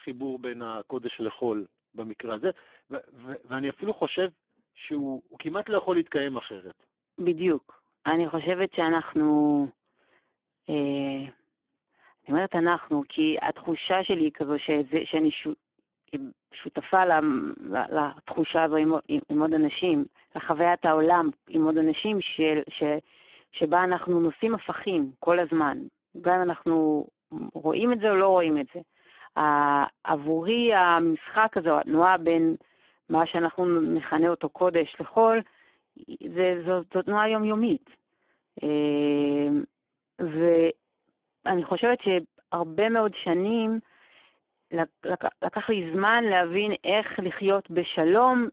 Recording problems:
phone-call audio; poor line

